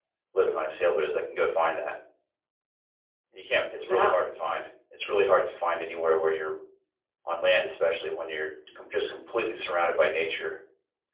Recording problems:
phone-call audio; poor line; nothing above 3.5 kHz
off-mic speech; far
room echo; slight; dies away in 0.5 s

